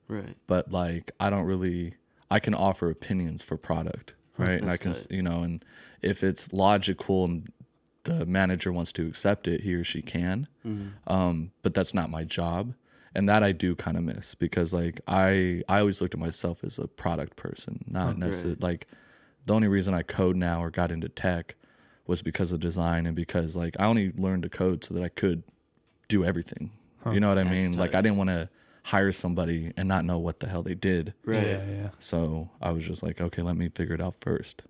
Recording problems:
high frequencies cut off; severe; nothing above 4 kHz

